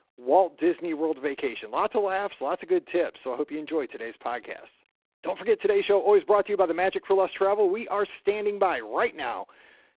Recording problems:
phone-call audio; poor line; nothing above 3.5 kHz

